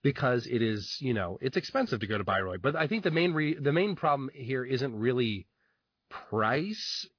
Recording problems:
high frequencies cut off; noticeable; nothing above 5 kHz
garbled, watery; slightly

